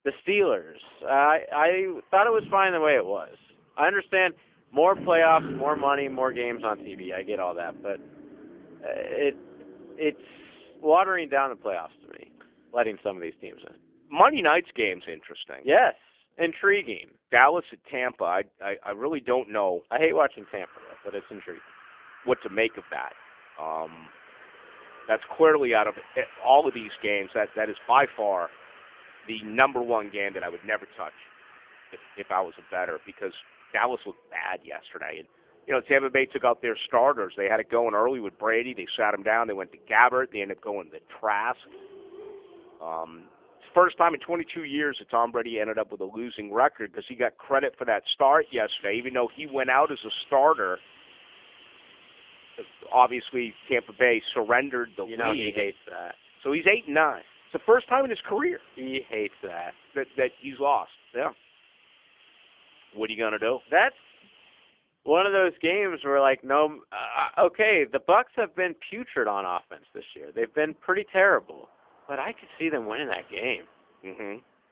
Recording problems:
phone-call audio; poor line; nothing above 3.5 kHz
traffic noise; faint; throughout; 25 dB below the speech

